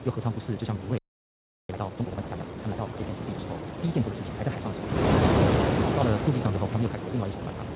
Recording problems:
high frequencies cut off; severe; nothing above 4 kHz
wrong speed, natural pitch; too fast; 1.8 times normal speed
garbled, watery; slightly
wind noise on the microphone; heavy; 5 dB above the speech
audio freezing; at 1 s for 0.5 s

